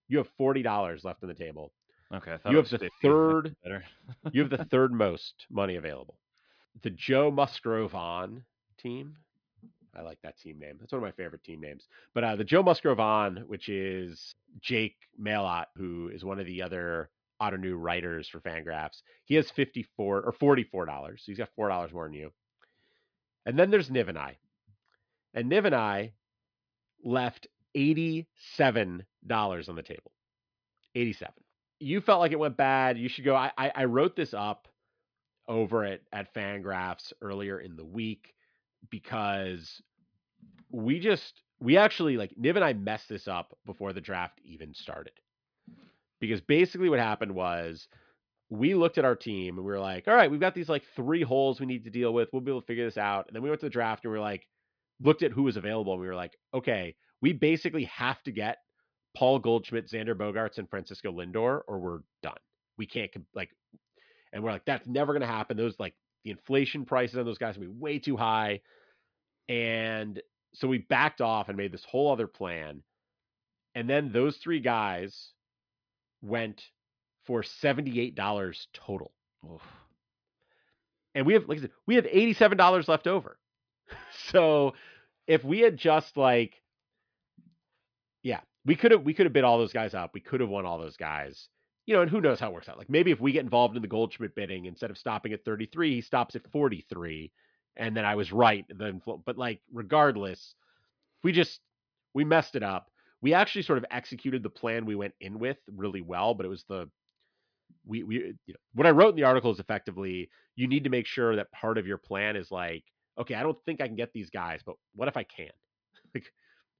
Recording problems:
high frequencies cut off; noticeable; nothing above 5.5 kHz

